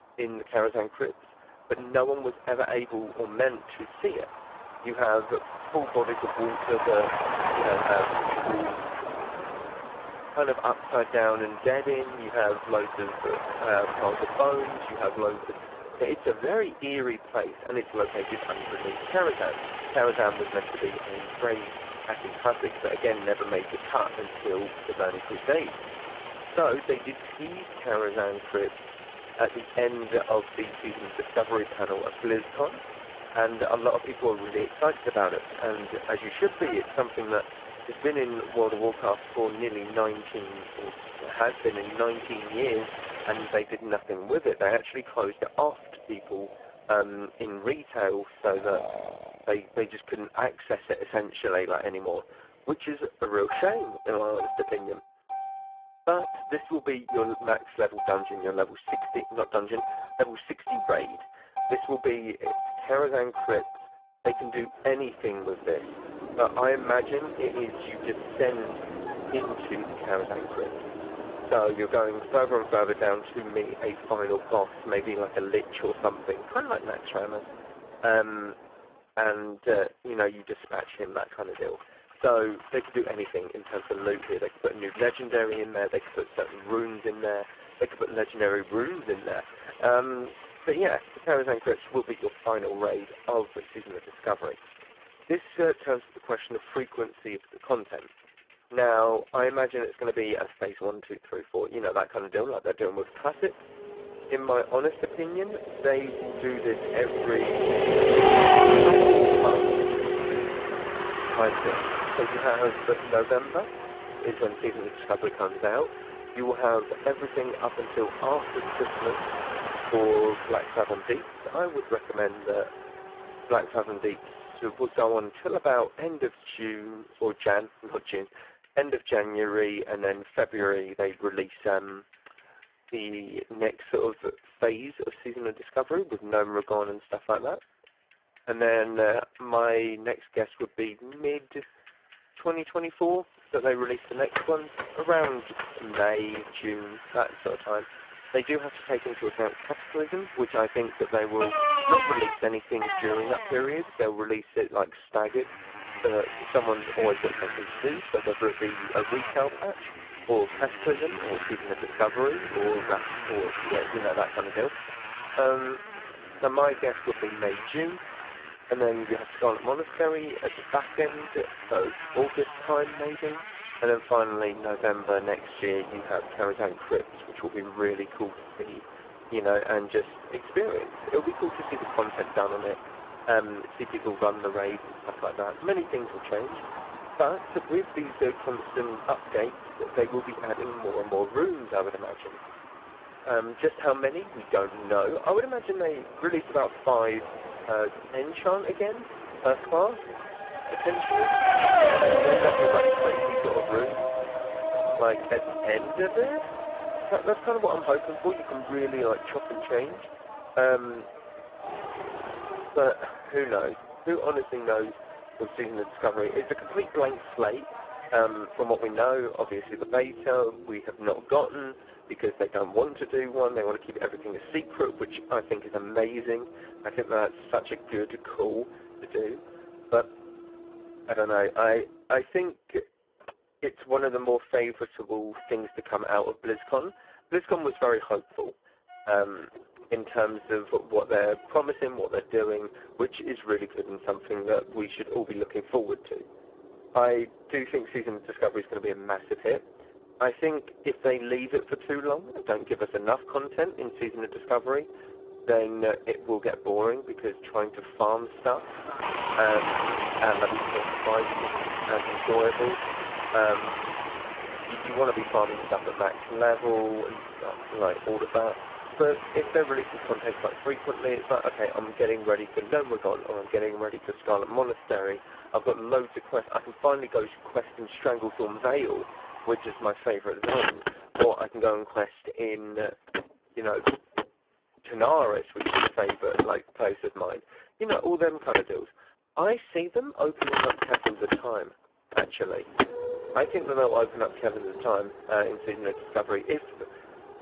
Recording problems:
phone-call audio; poor line
traffic noise; loud; throughout; 3 dB below the speech

